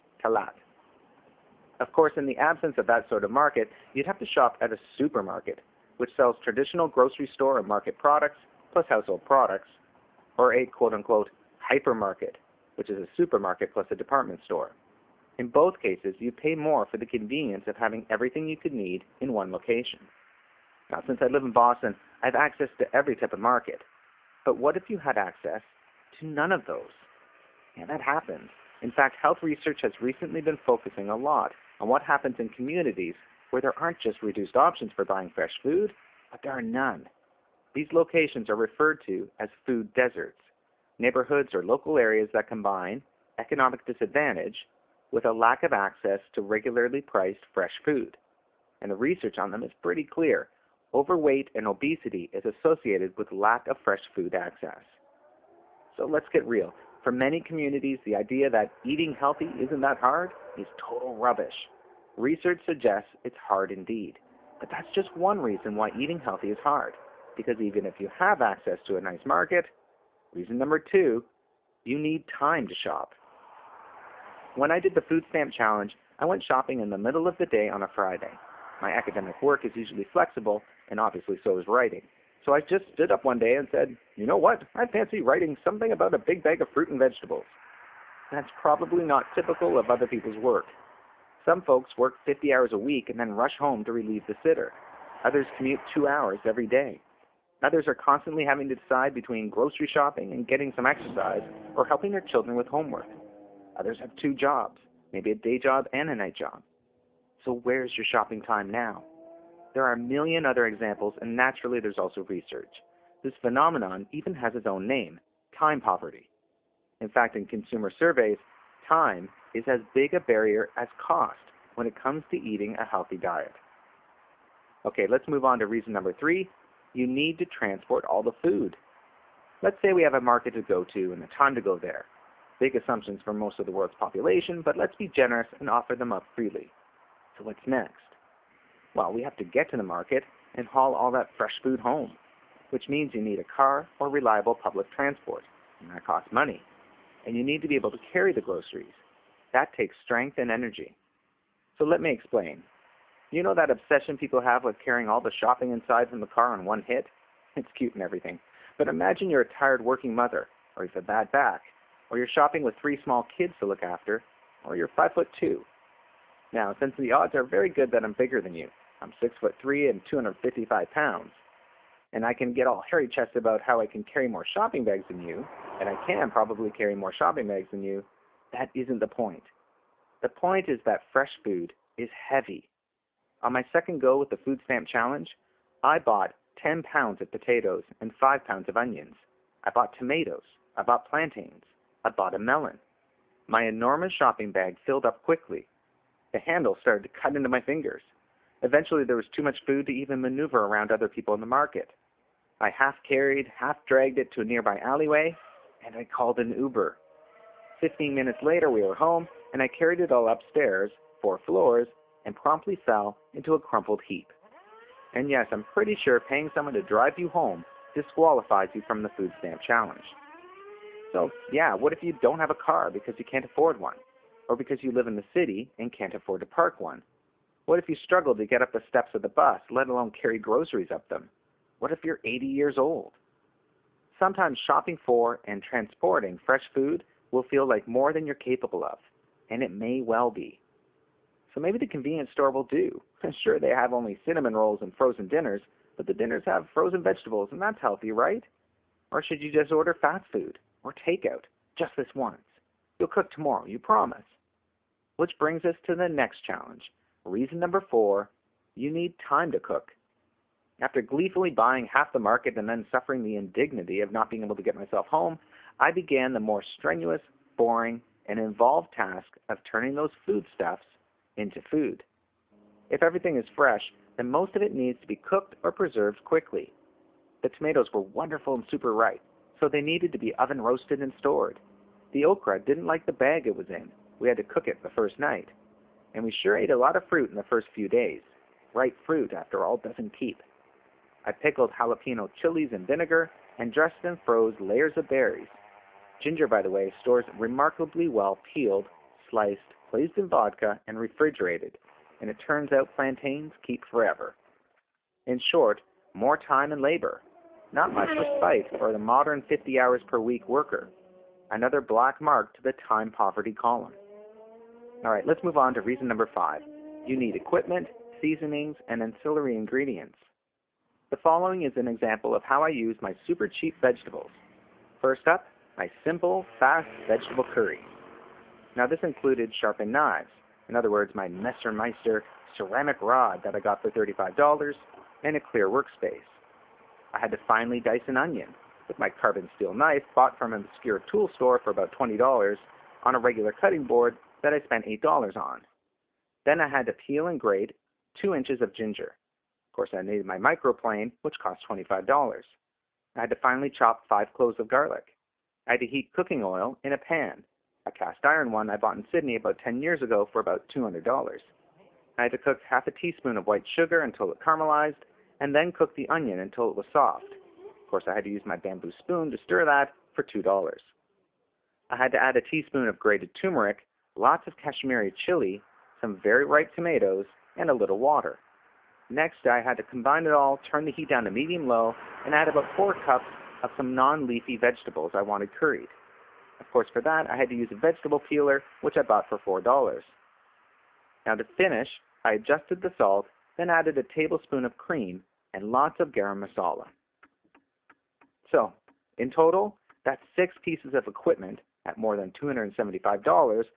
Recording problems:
phone-call audio; poor line
traffic noise; faint; throughout; 25 dB below the speech

